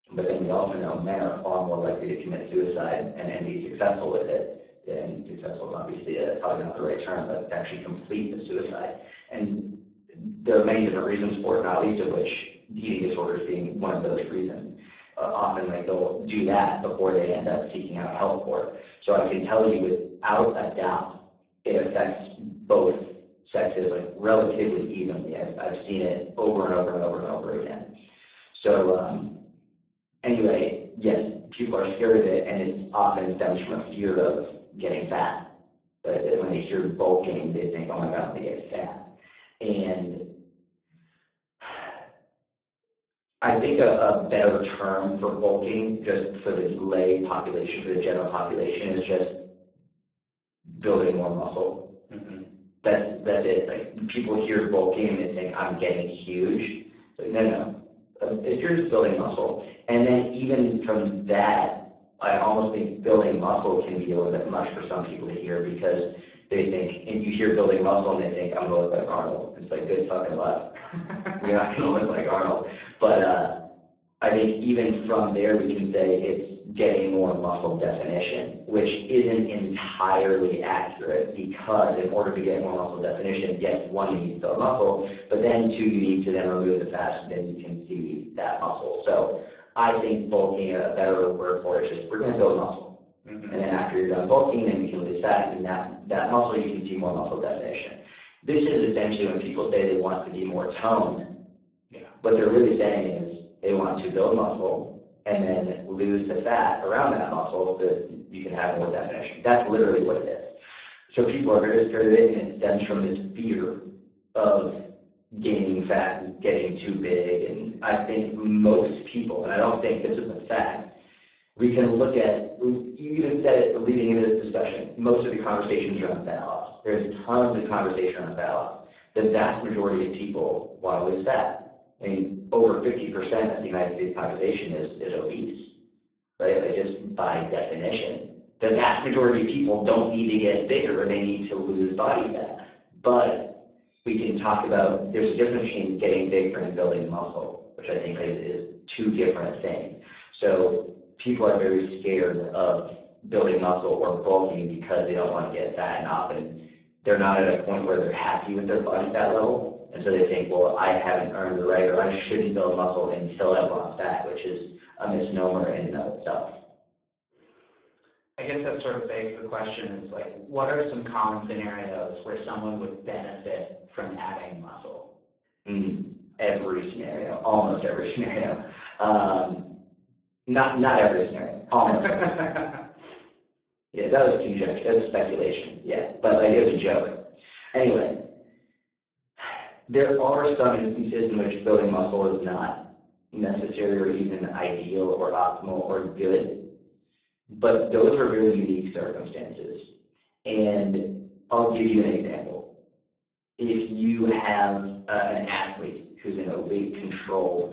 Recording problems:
phone-call audio; poor line; nothing above 3.5 kHz
off-mic speech; far
room echo; noticeable; dies away in 0.5 s

